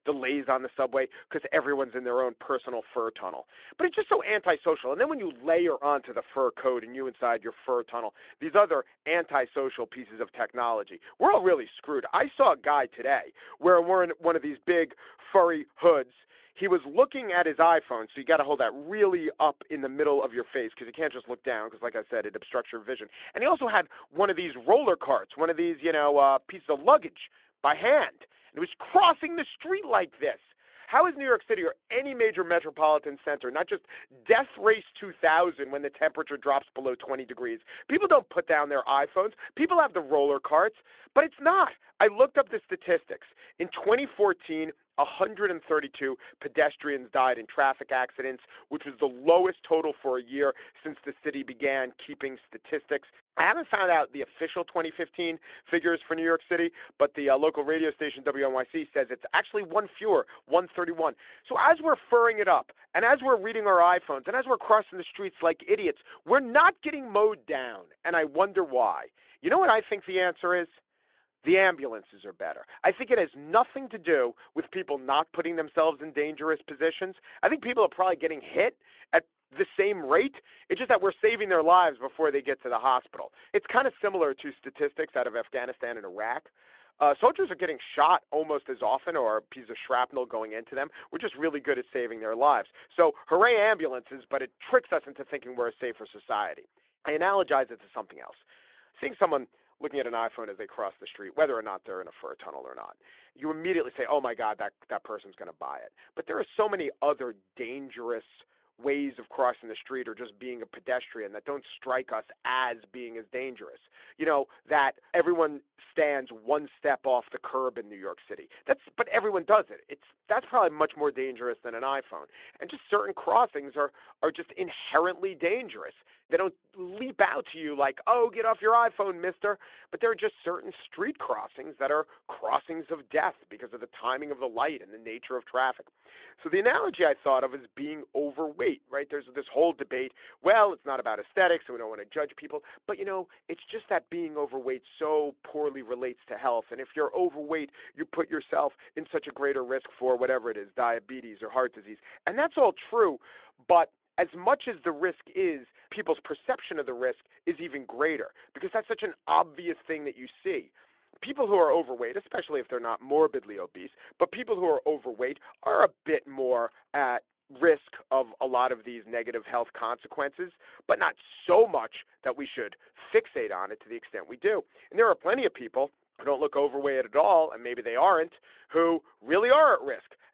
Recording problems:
phone-call audio

